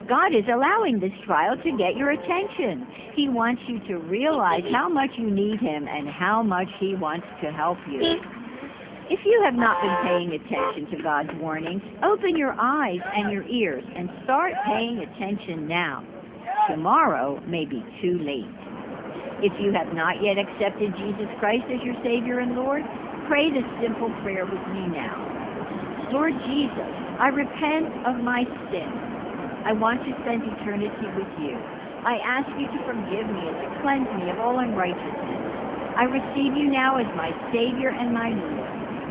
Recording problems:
phone-call audio; poor line; nothing above 3.5 kHz
traffic noise; loud; throughout; 8 dB below the speech

